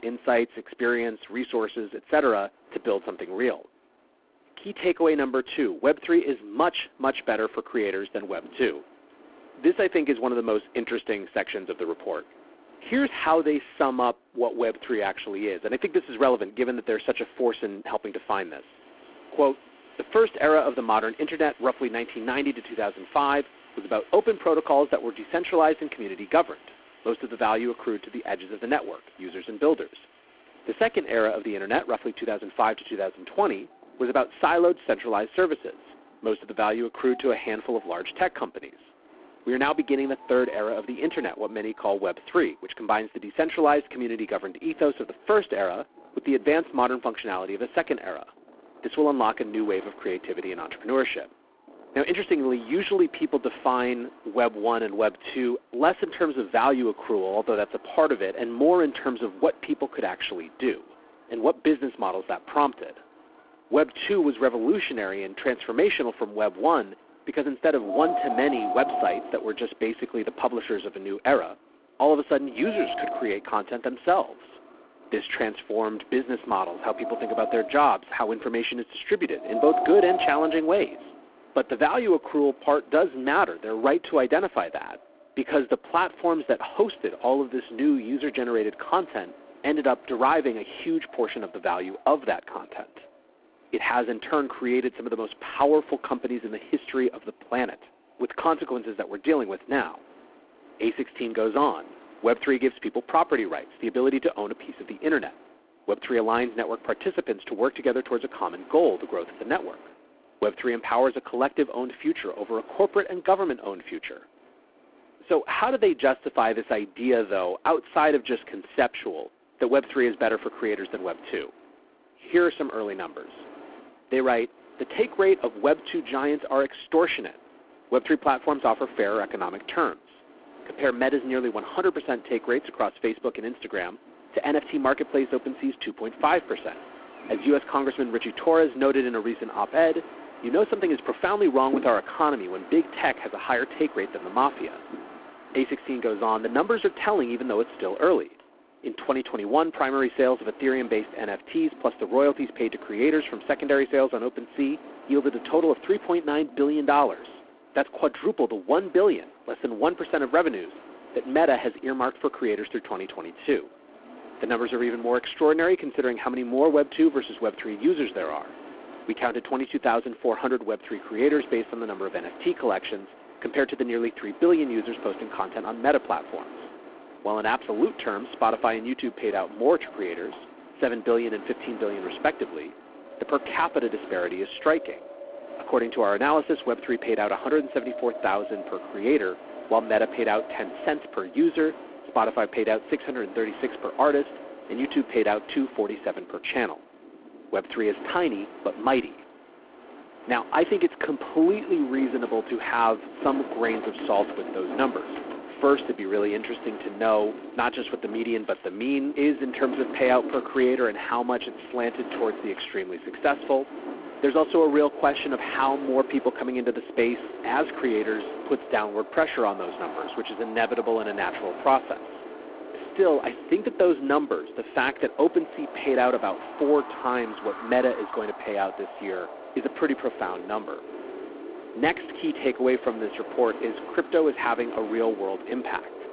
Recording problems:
phone-call audio; poor line; nothing above 3.5 kHz
wind in the background; noticeable; throughout; 15 dB below the speech

